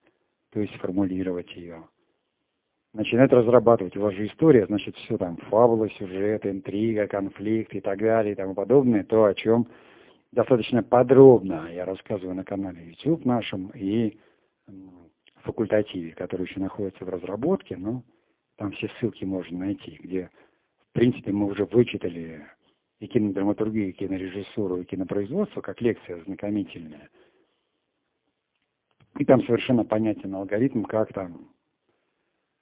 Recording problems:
phone-call audio; poor line

